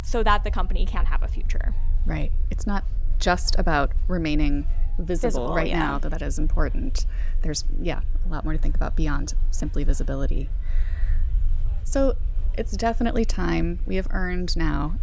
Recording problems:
high frequencies cut off; noticeable; nothing above 8 kHz
murmuring crowd; faint; throughout; 30 dB below the speech
low rumble; faint; throughout; 25 dB below the speech

